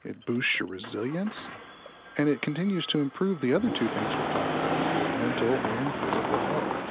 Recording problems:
phone-call audio
traffic noise; very loud; throughout; as loud as the speech

